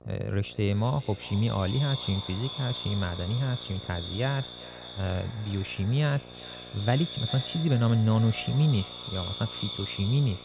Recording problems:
echo of what is said; strong; throughout; 400 ms later, 9 dB below the speech
high frequencies cut off; severe; nothing above 4 kHz
electrical hum; noticeable; throughout; 60 Hz, 20 dB below the speech

